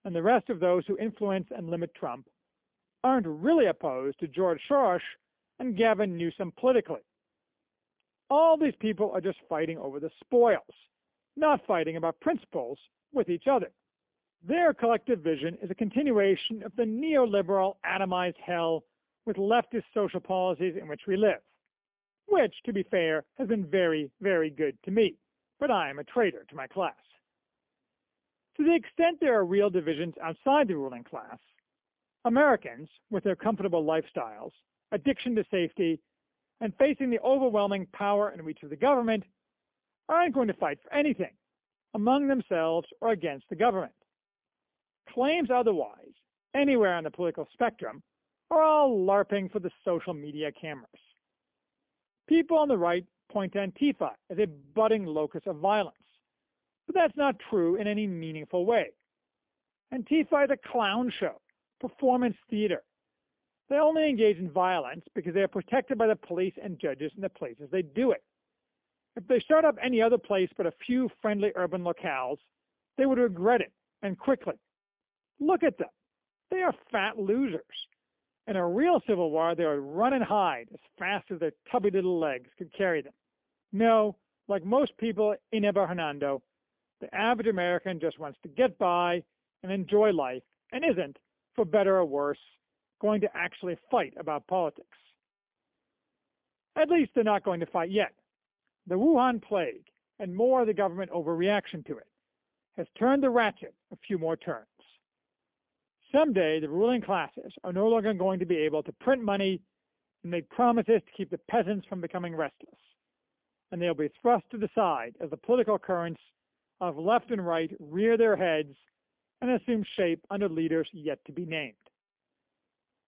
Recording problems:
phone-call audio; poor line; nothing above 3.5 kHz

